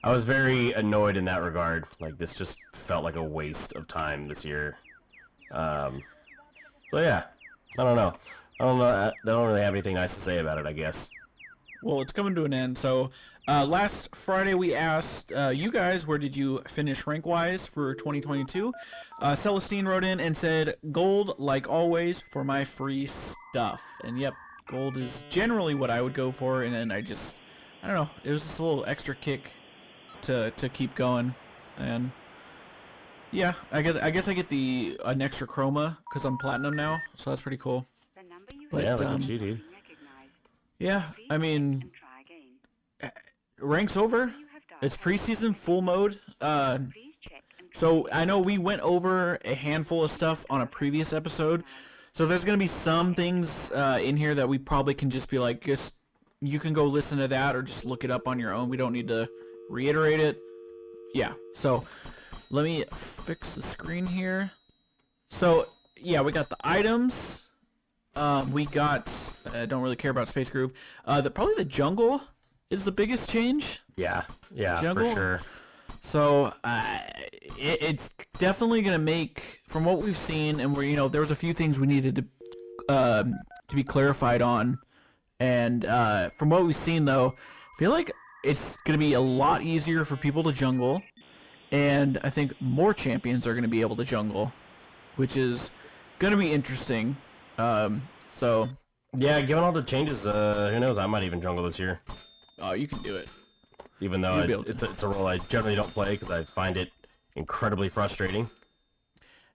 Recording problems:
distortion; heavy; 5 dB below the speech
high frequencies cut off; severe; nothing above 4 kHz
alarms or sirens; noticeable; throughout; 20 dB below the speech

